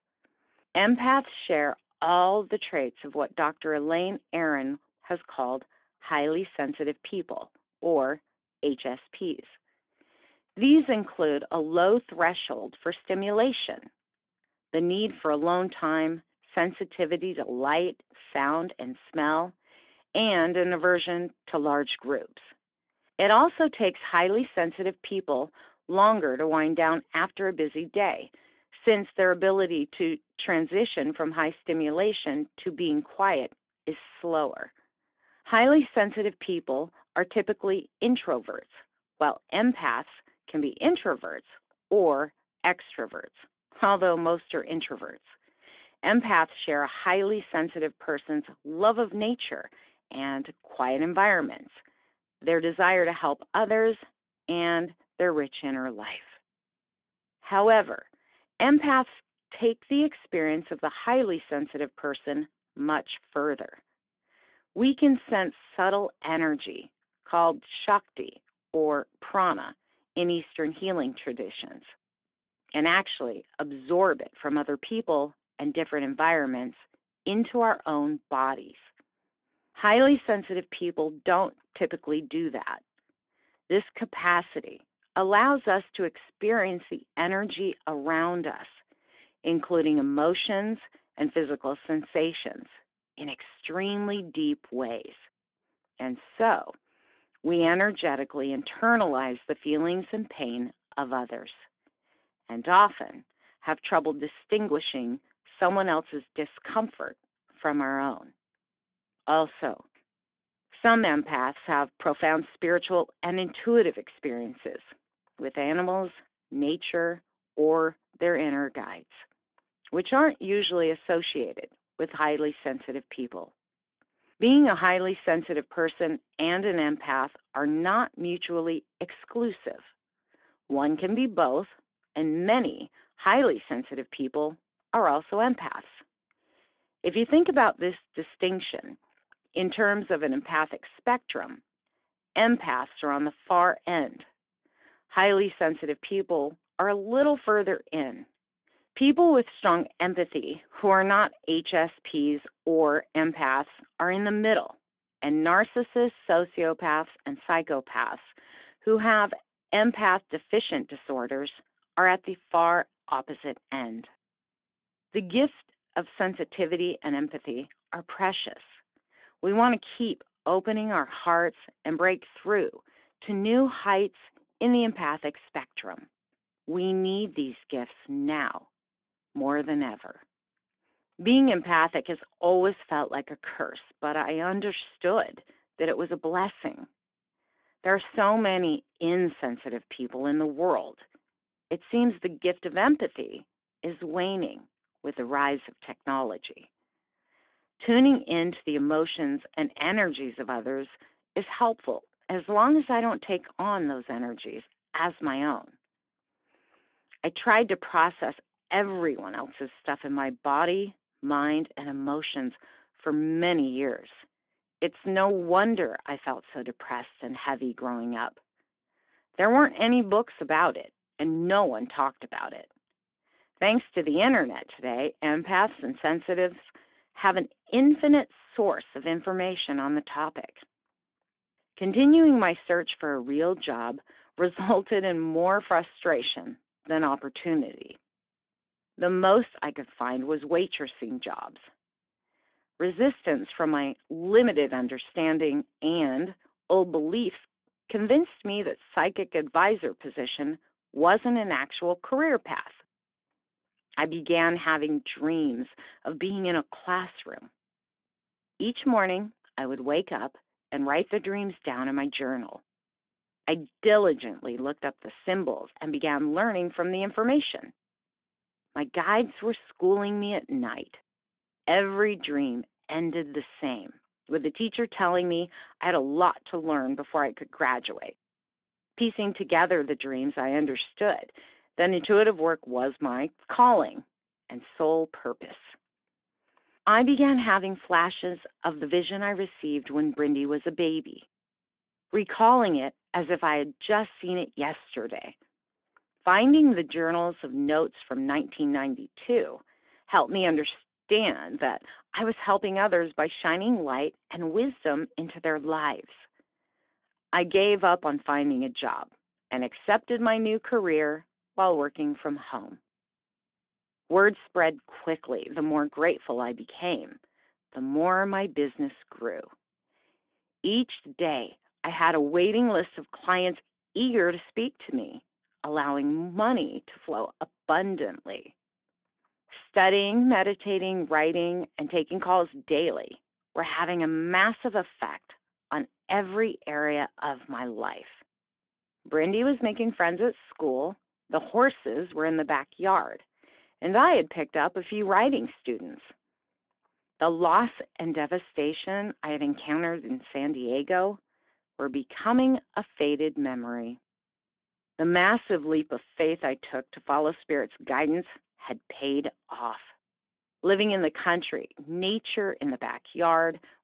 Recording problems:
phone-call audio; nothing above 3.5 kHz

